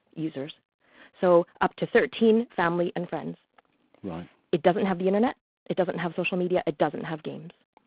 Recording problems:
phone-call audio; poor line; nothing above 3.5 kHz

